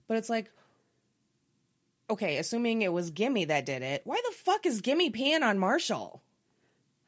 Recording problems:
high frequencies cut off; noticeable; nothing above 8 kHz

